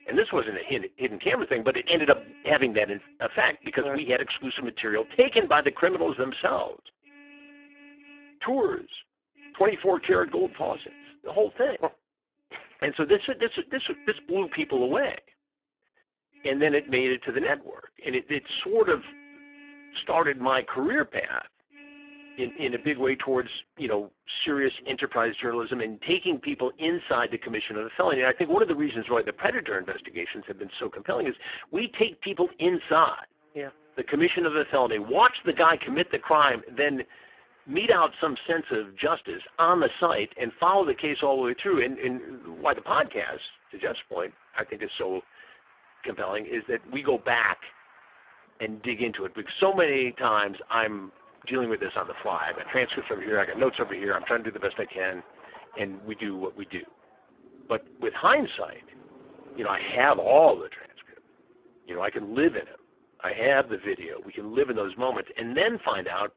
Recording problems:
phone-call audio; poor line
traffic noise; faint; throughout; 25 dB below the speech

